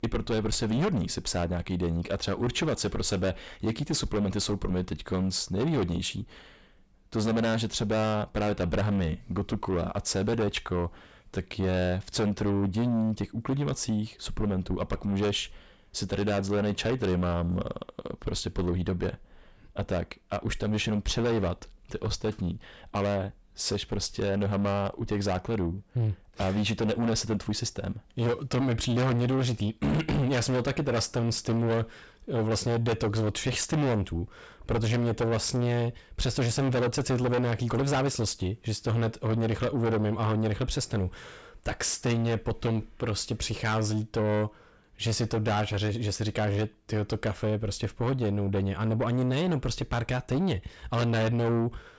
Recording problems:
distortion; heavy; 6 dB below the speech
high frequencies cut off; noticeable; nothing above 8 kHz

